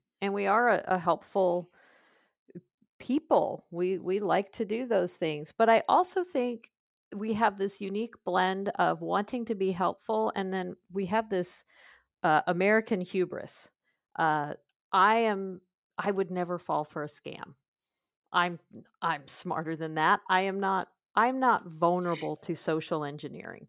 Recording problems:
high frequencies cut off; severe; nothing above 4 kHz

